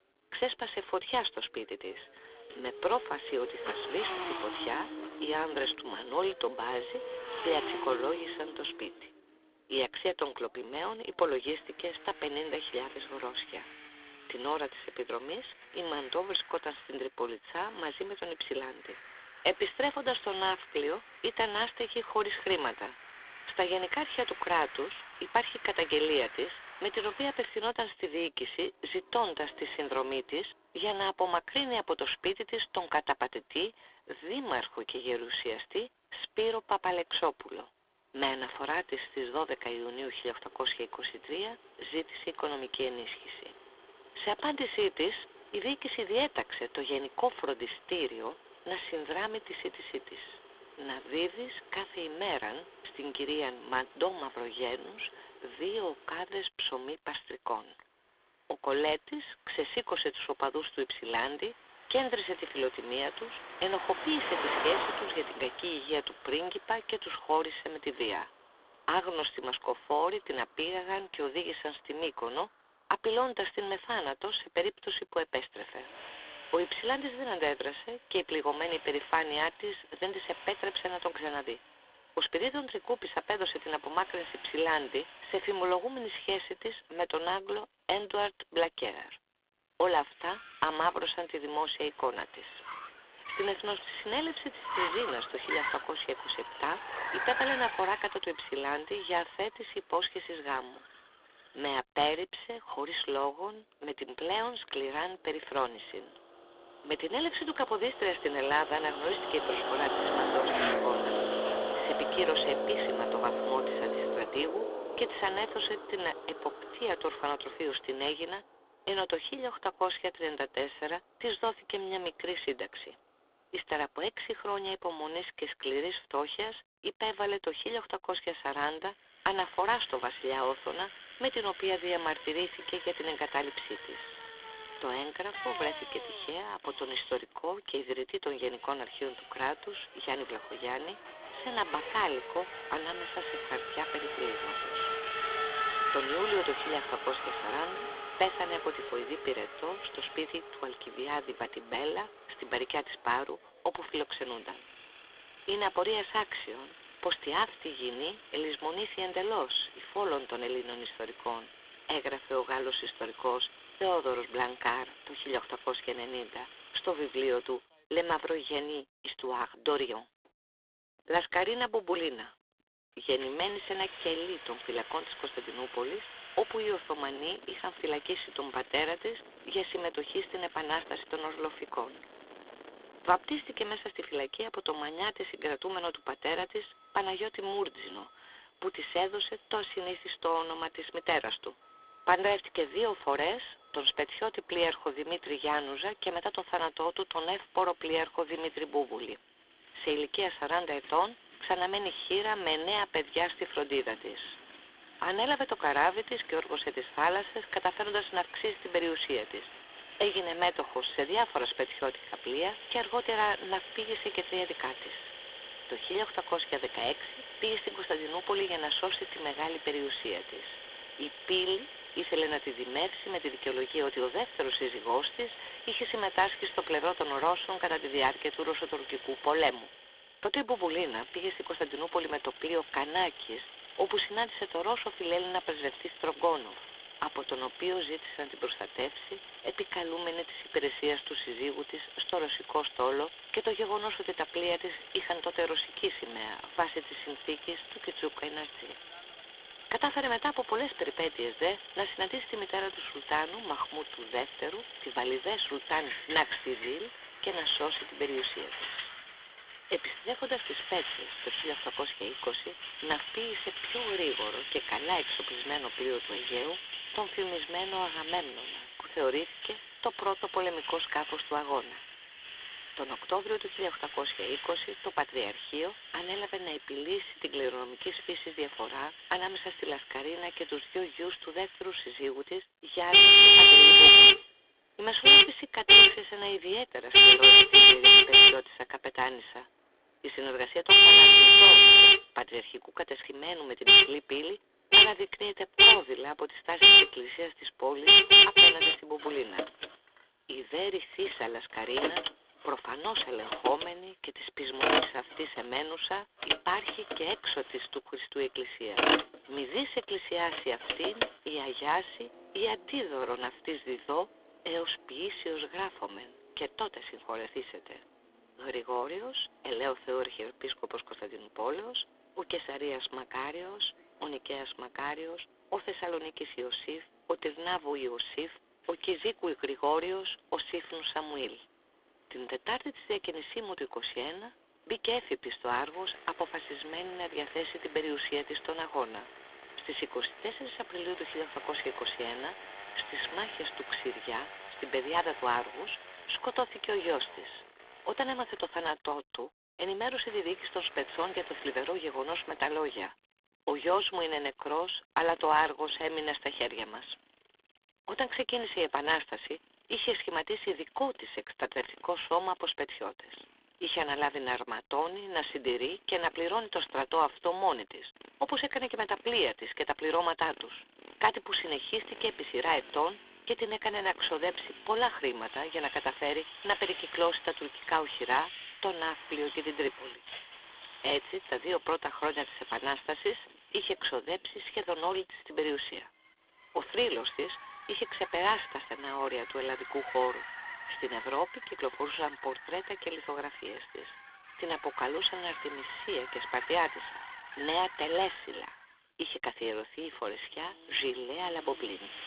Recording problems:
phone-call audio; poor line
thin; very; fading below 300 Hz
traffic noise; very loud; throughout; 15 dB above the speech

